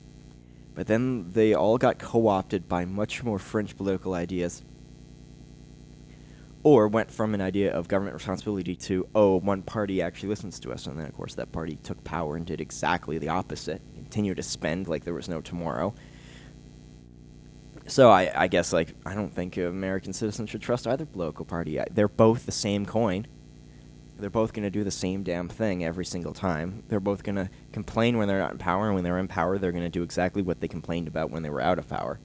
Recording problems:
high frequencies cut off; noticeable; nothing above 8 kHz
electrical hum; faint; throughout; 60 Hz, 30 dB below the speech

